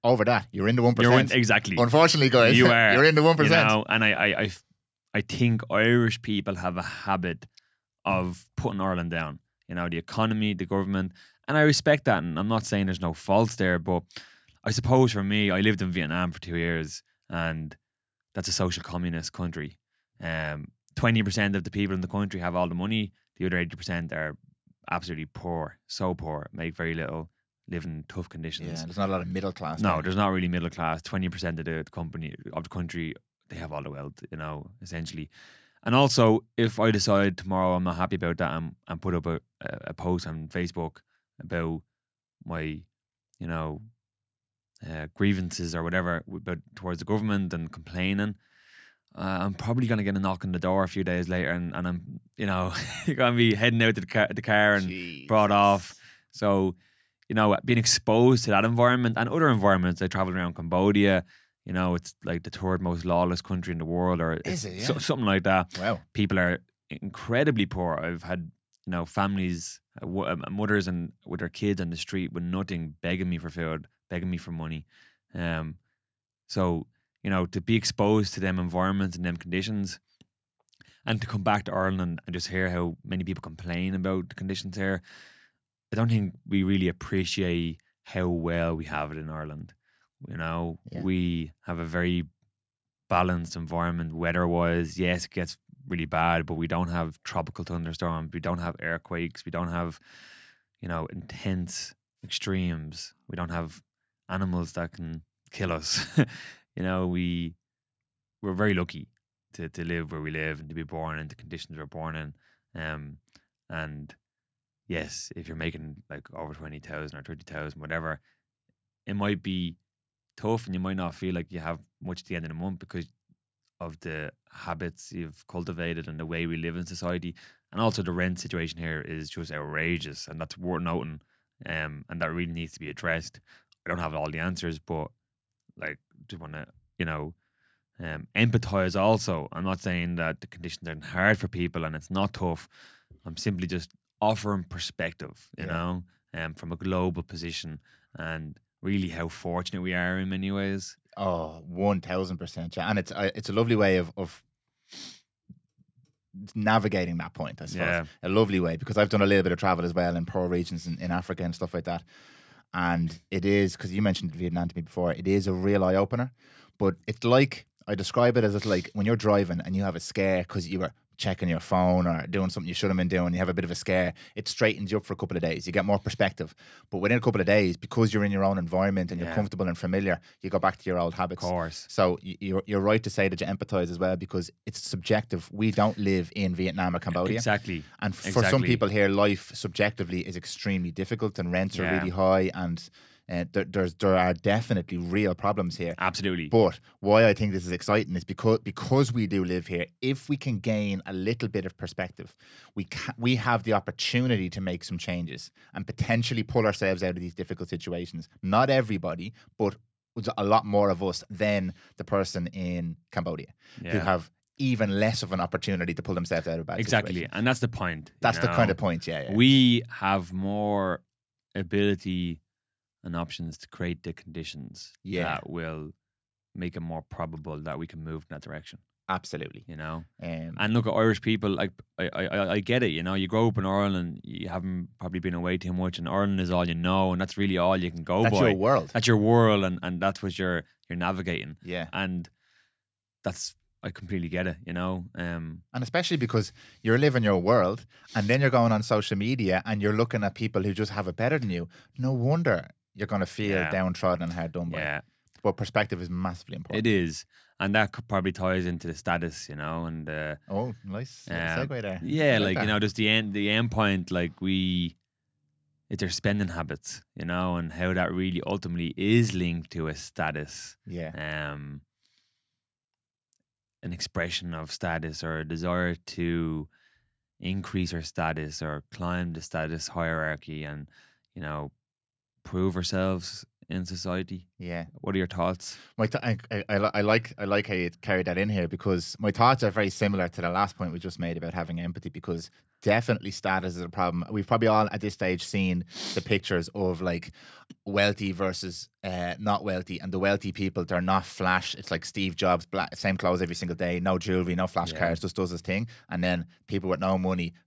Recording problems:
high frequencies cut off; noticeable; nothing above 8 kHz

